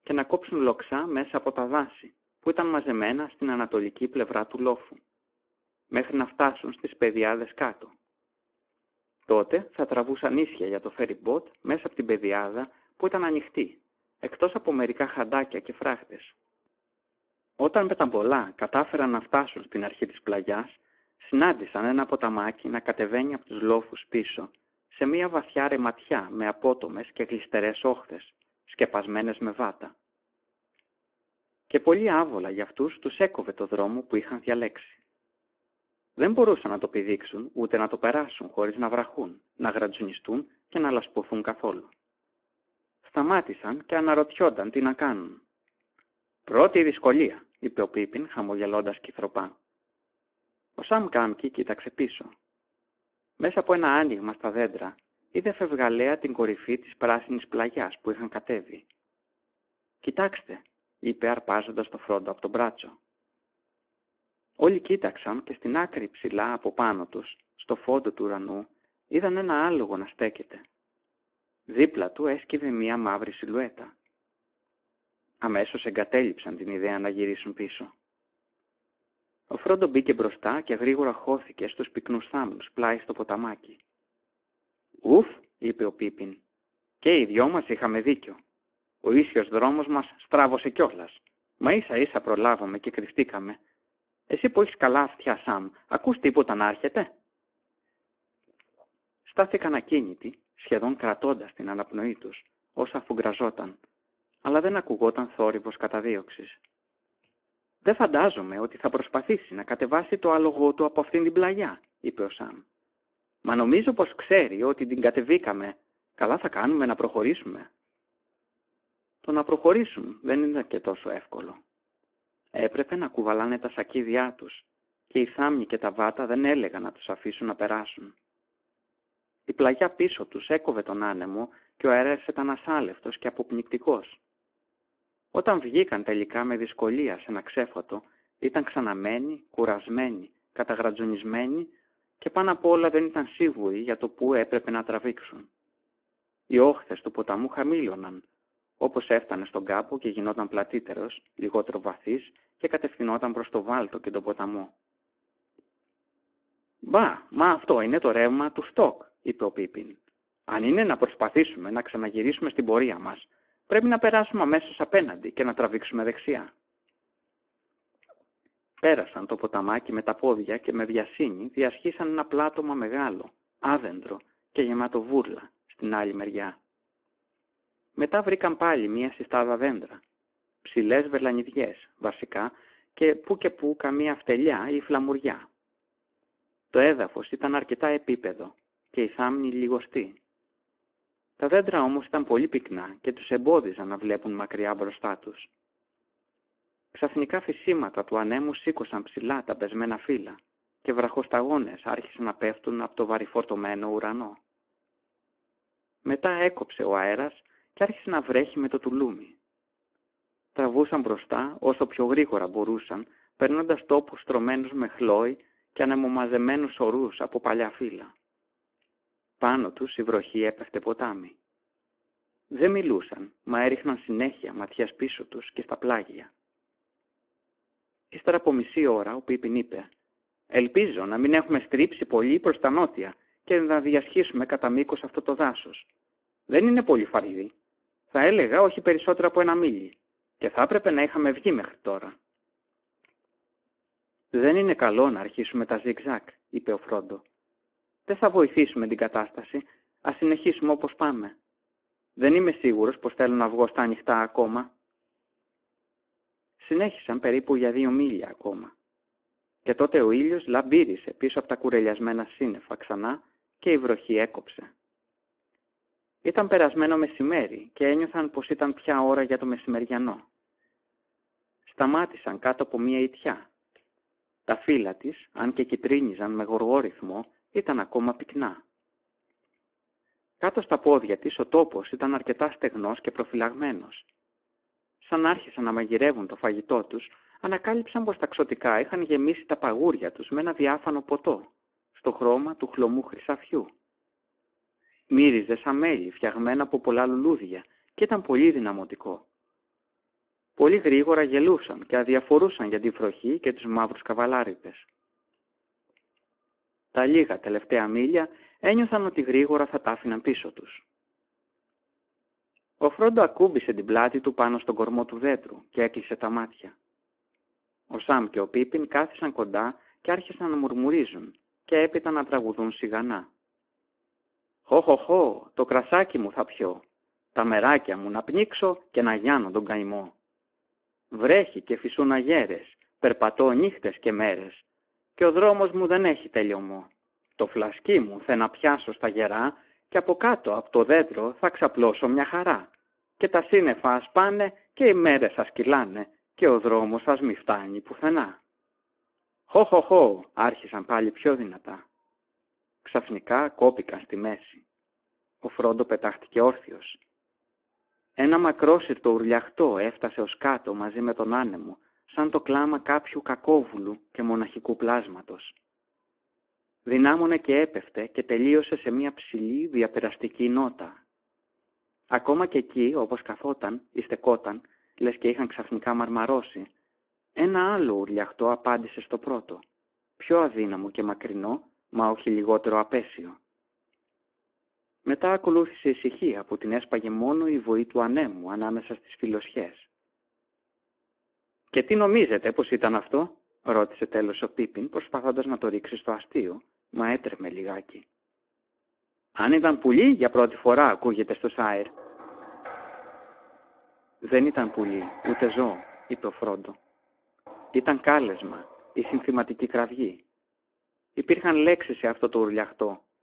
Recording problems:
phone-call audio
door banging; faint; from 6:42 to 6:49; peak 10 dB below the speech

